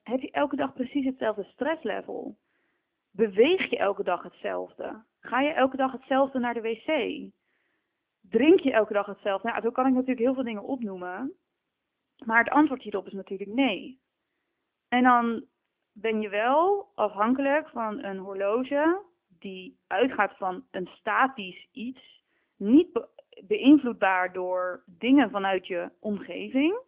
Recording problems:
phone-call audio; nothing above 3 kHz

